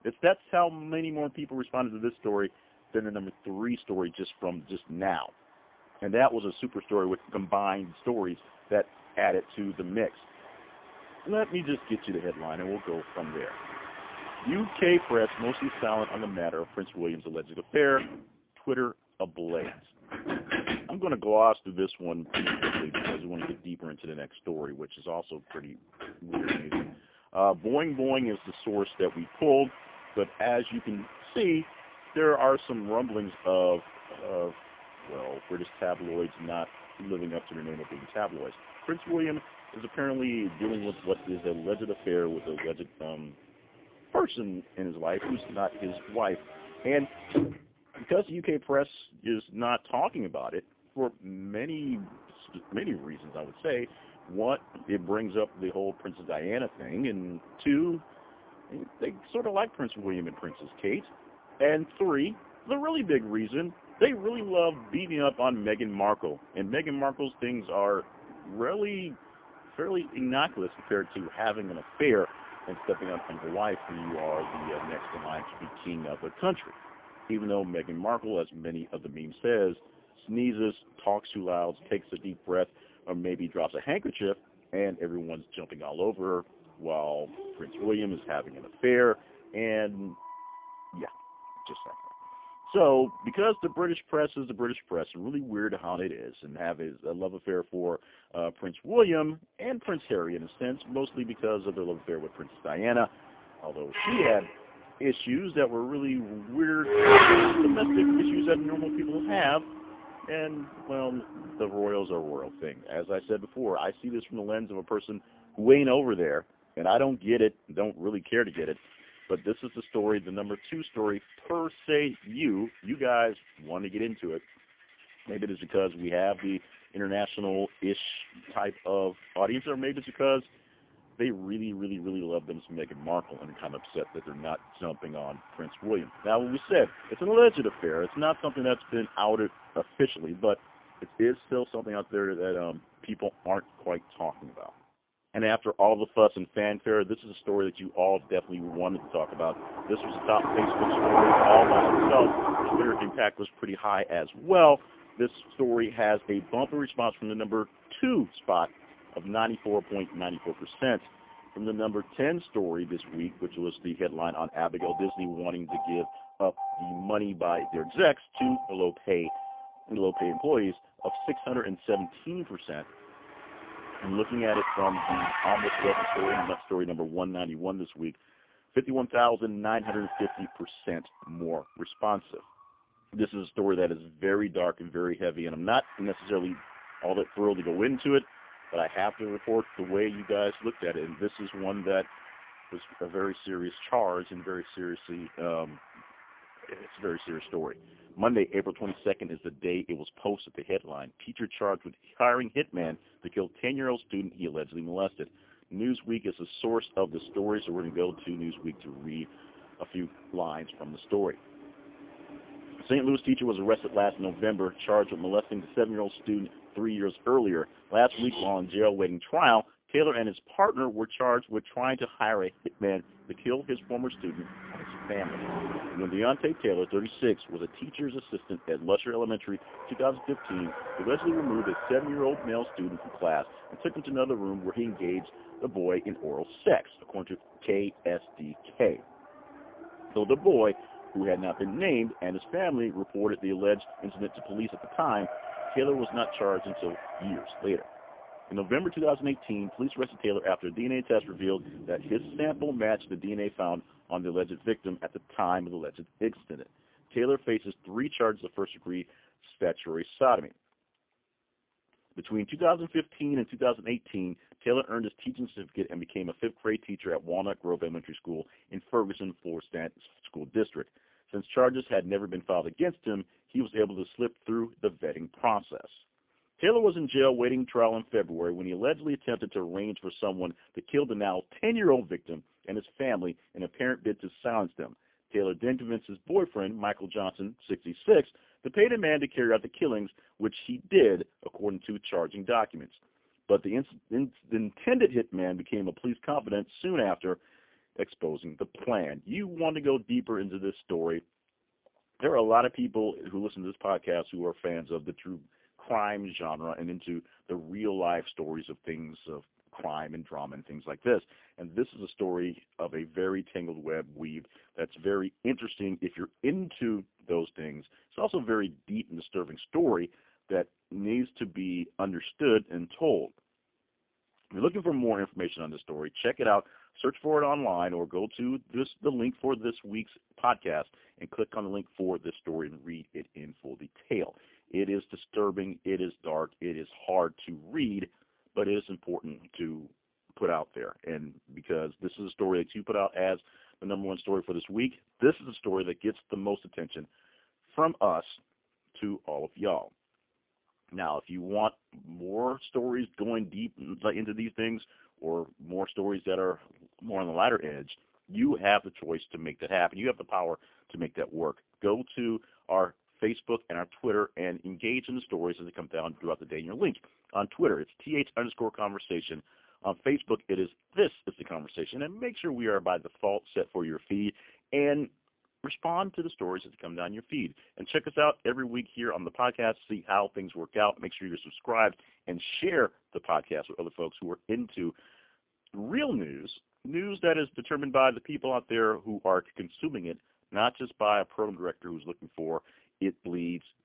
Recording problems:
phone-call audio; poor line; nothing above 3.5 kHz
traffic noise; loud; until 4:19; 4 dB below the speech

